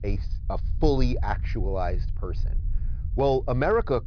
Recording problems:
high frequencies cut off; noticeable; nothing above 5.5 kHz
low rumble; faint; throughout; 25 dB below the speech

